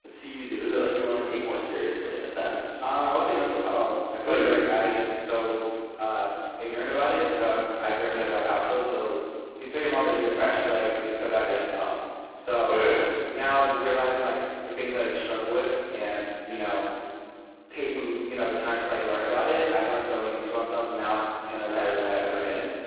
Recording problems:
phone-call audio; poor line; nothing above 4 kHz
room echo; strong; dies away in 2.1 s
off-mic speech; far

